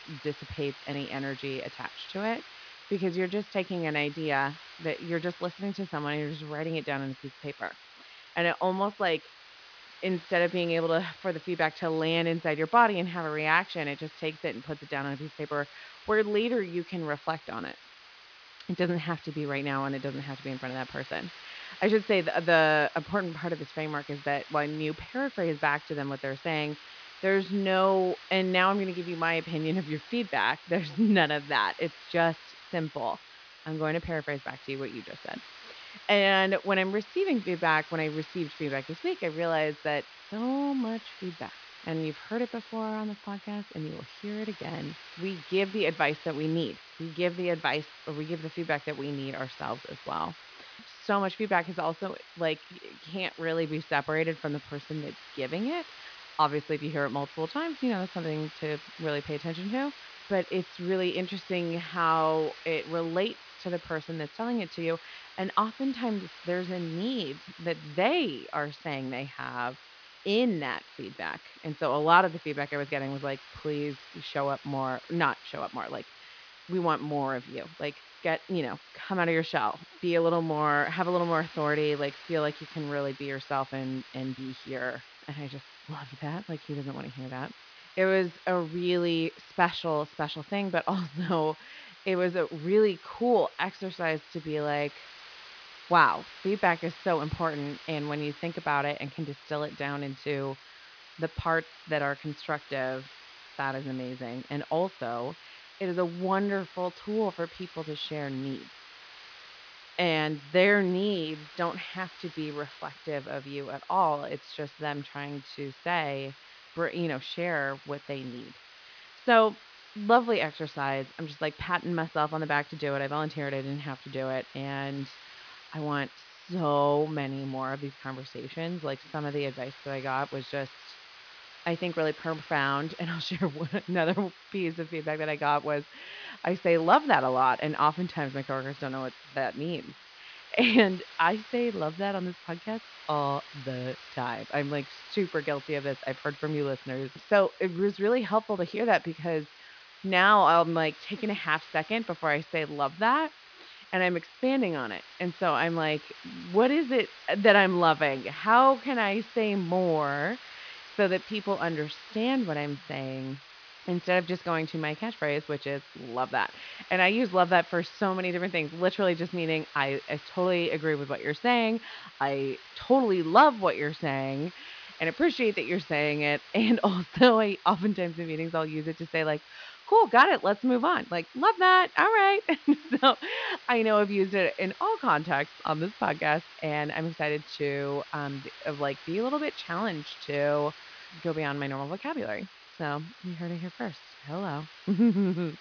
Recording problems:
high frequencies cut off; noticeable; nothing above 5.5 kHz
hiss; noticeable; throughout; 20 dB below the speech

